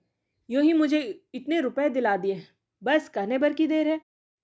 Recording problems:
high frequencies cut off; noticeable; nothing above 8 kHz

